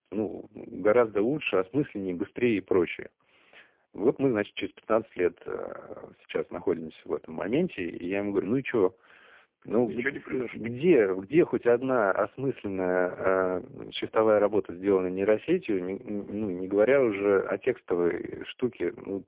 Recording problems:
phone-call audio; poor line; nothing above 3.5 kHz

